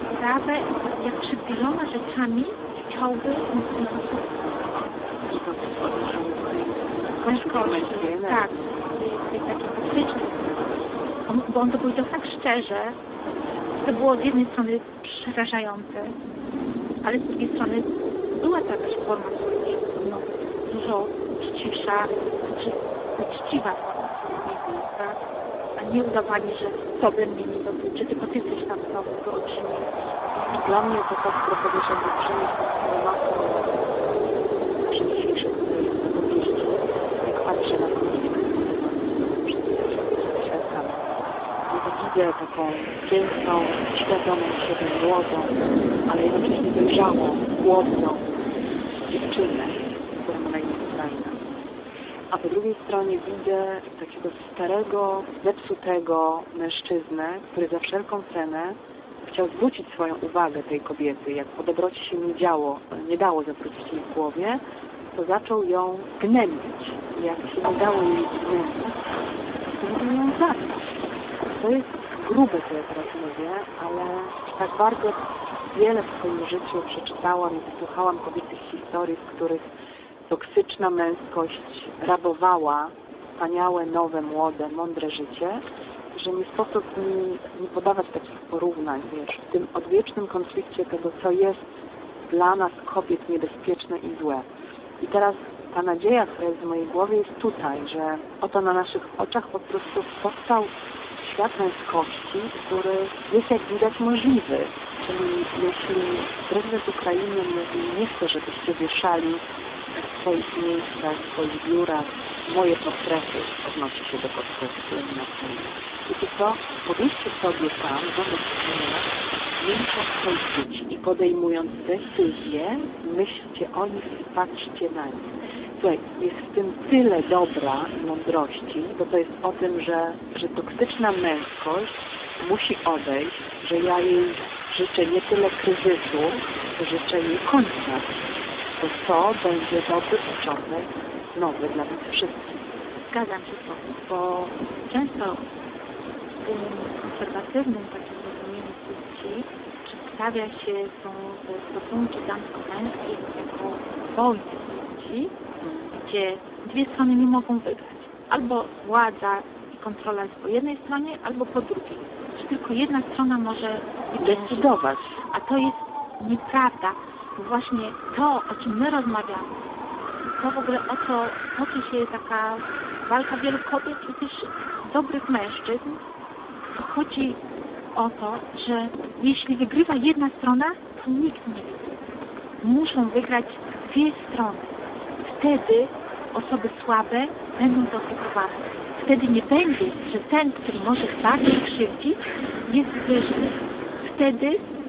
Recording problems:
phone-call audio; poor line
wind in the background; loud; throughout; 5 dB below the speech

